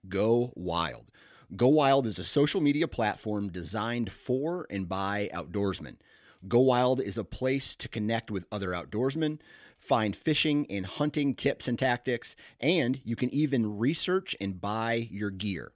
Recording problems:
high frequencies cut off; severe; nothing above 4 kHz

